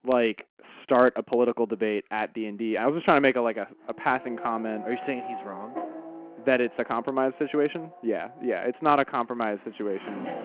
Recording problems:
phone-call audio
traffic noise; noticeable; from 4 s on; 15 dB below the speech

